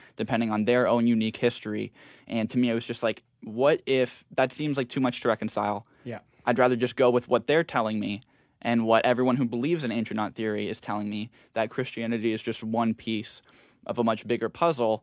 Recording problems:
high frequencies cut off; severe; nothing above 4 kHz

